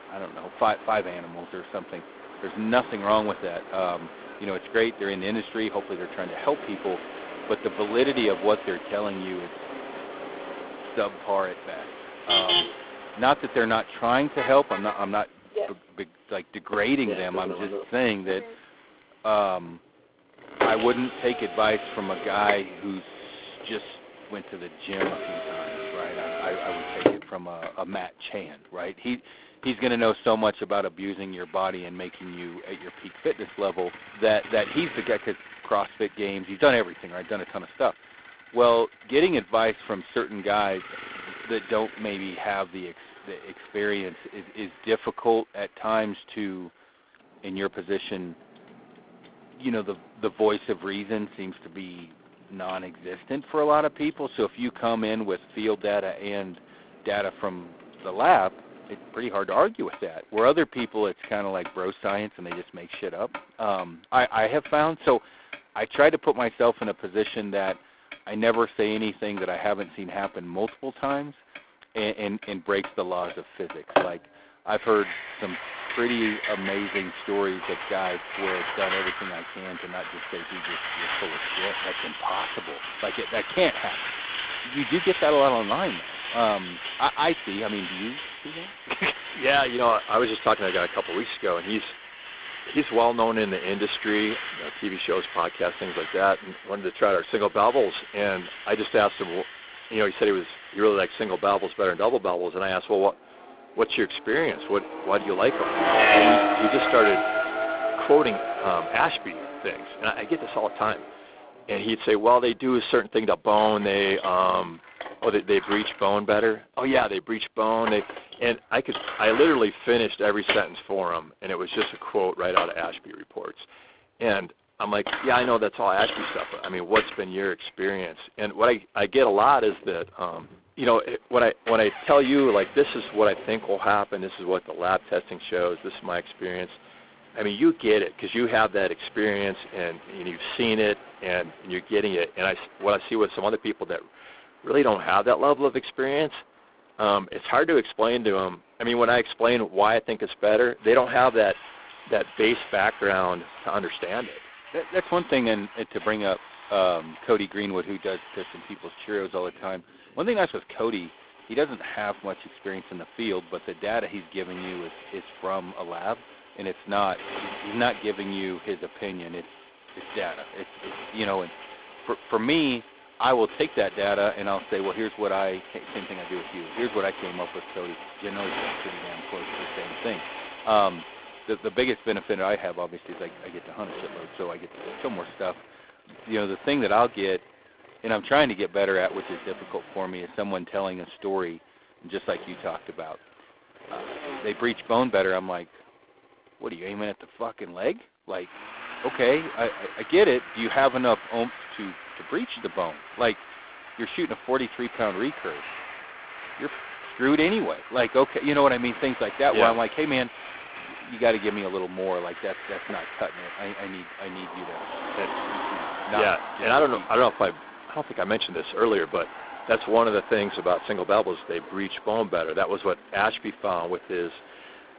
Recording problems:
phone-call audio; poor line; nothing above 3.5 kHz
traffic noise; loud; throughout; 7 dB below the speech

